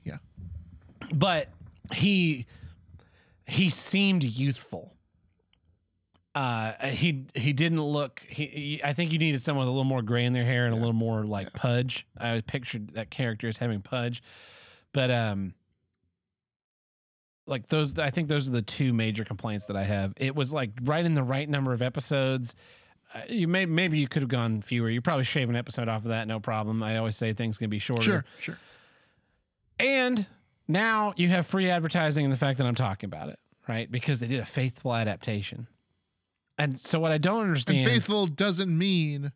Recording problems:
high frequencies cut off; severe; nothing above 4 kHz

